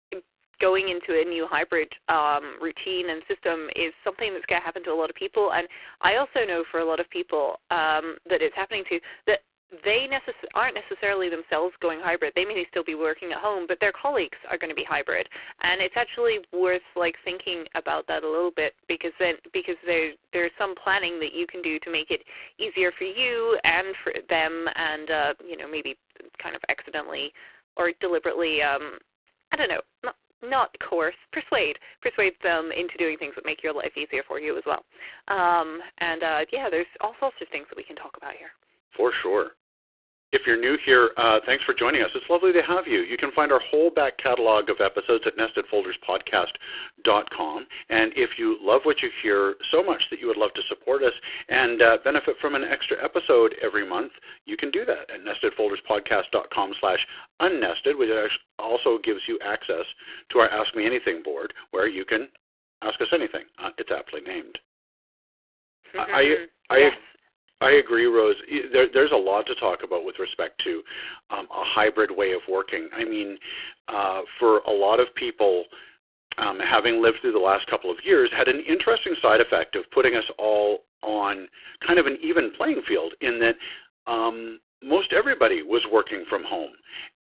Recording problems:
phone-call audio; poor line

